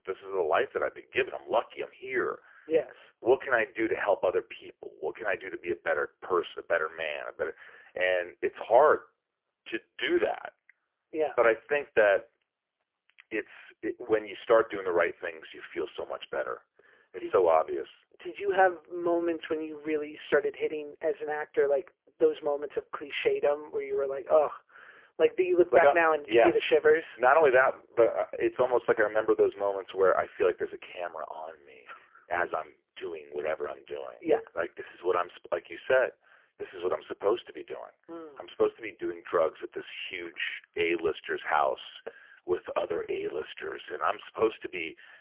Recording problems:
phone-call audio; poor line; nothing above 3 kHz

